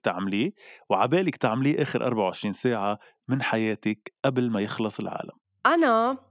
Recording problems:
high frequencies cut off; severe; nothing above 4 kHz

